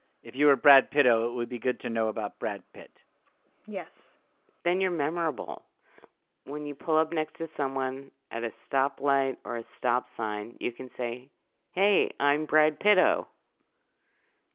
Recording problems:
phone-call audio

